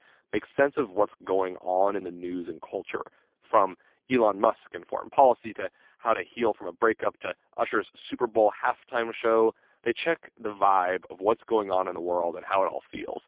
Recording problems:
phone-call audio; poor line; nothing above 3.5 kHz

